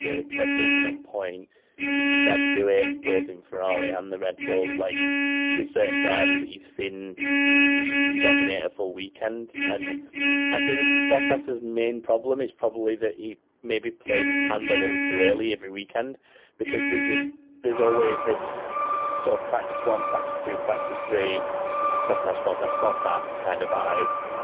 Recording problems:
phone-call audio; poor line; nothing above 3.5 kHz
traffic noise; very loud; throughout; 3 dB above the speech

